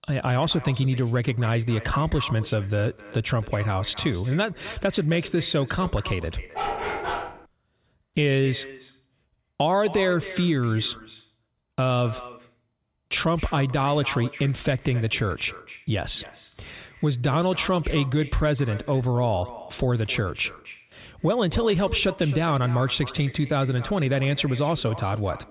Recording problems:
high frequencies cut off; severe; nothing above 4 kHz
echo of what is said; noticeable; throughout; 260 ms later, 15 dB below the speech
dog barking; noticeable; at 6.5 s; peak 3 dB below the speech

